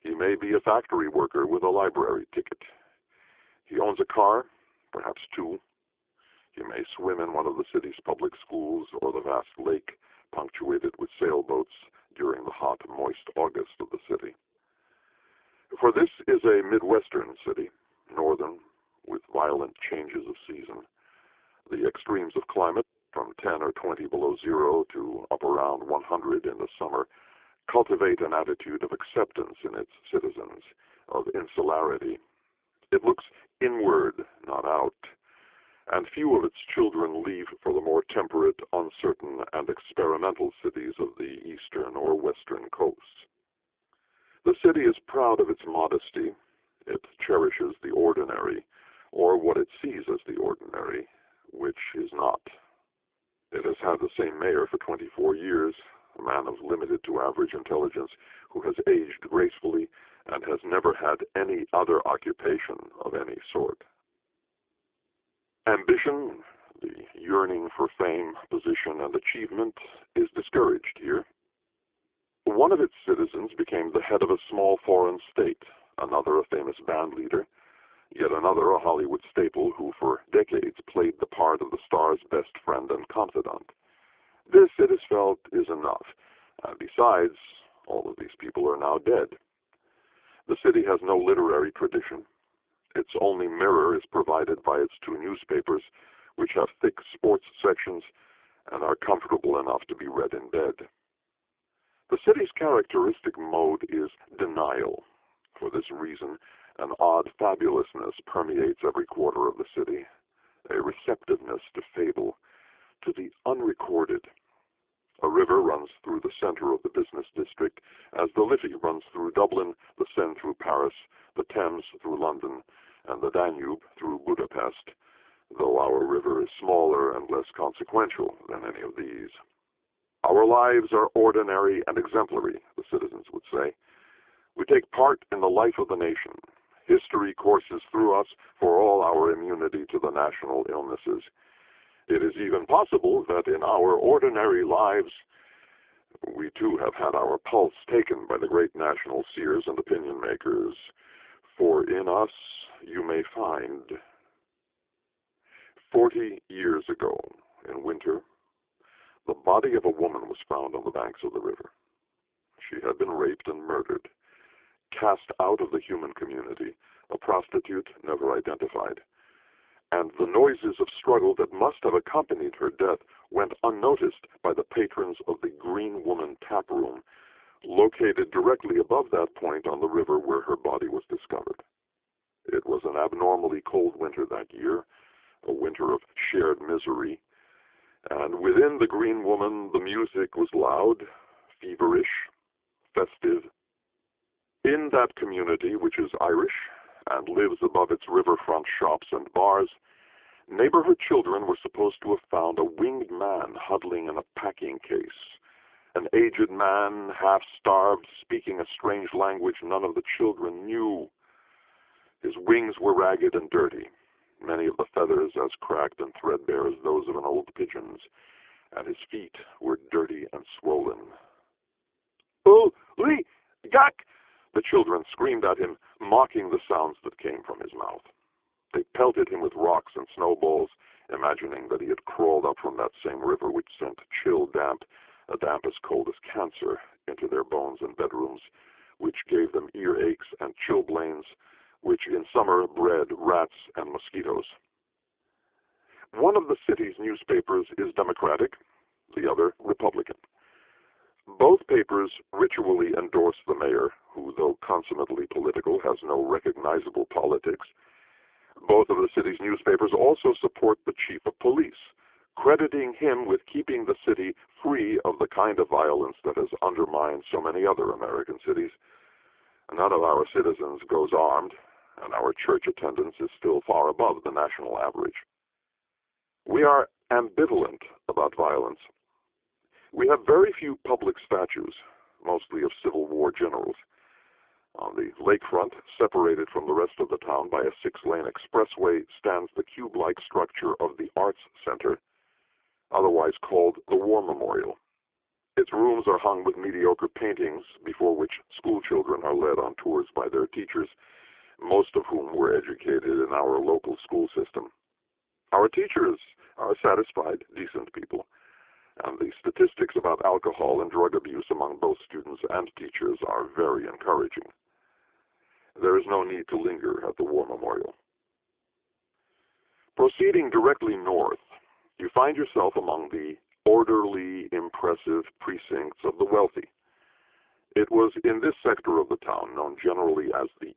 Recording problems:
phone-call audio; poor line

